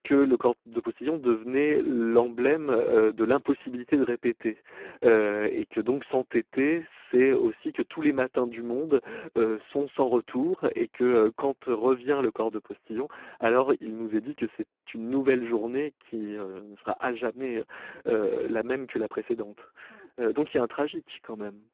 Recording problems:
phone-call audio; poor line

